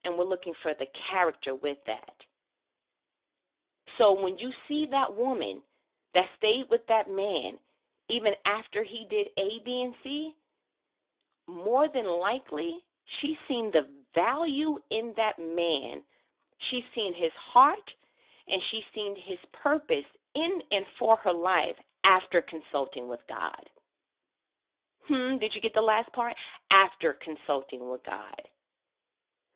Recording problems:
phone-call audio; nothing above 3.5 kHz

